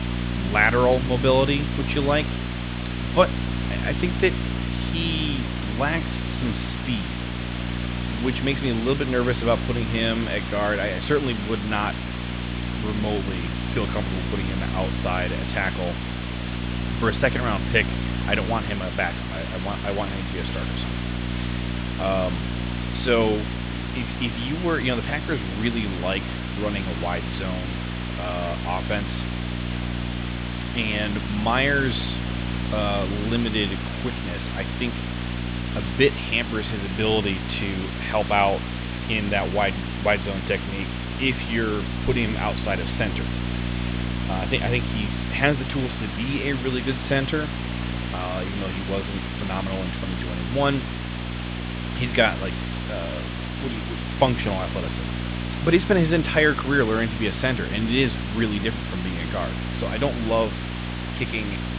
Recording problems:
high frequencies cut off; severe; nothing above 4 kHz
hiss; loud; throughout; 9 dB below the speech
electrical hum; noticeable; throughout; 60 Hz, 15 dB below the speech

